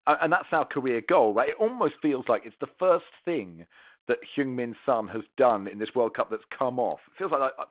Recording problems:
phone-call audio; nothing above 4 kHz

